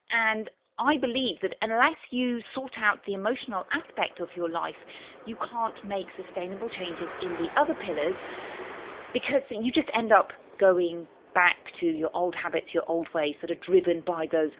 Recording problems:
phone-call audio; nothing above 3.5 kHz
traffic noise; noticeable; throughout; 15 dB below the speech

